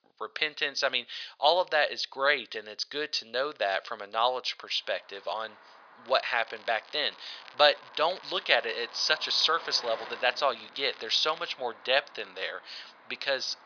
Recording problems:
thin; very; fading below 750 Hz
high frequencies cut off; noticeable; nothing above 5.5 kHz
traffic noise; faint; from 5 s on; 20 dB below the speech
crackling; faint; from 6 to 12 s; 25 dB below the speech

